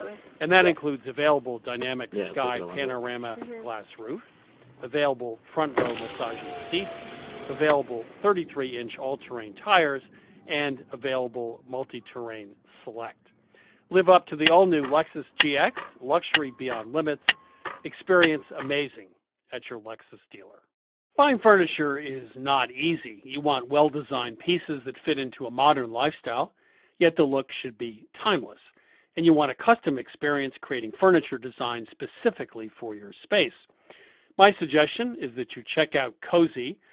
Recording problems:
phone-call audio; nothing above 3.5 kHz
traffic noise; loud; until 19 s; 6 dB below the speech

